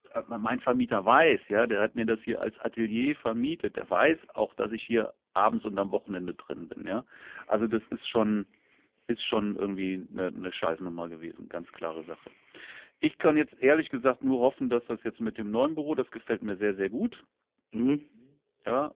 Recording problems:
phone-call audio; poor line; nothing above 3.5 kHz

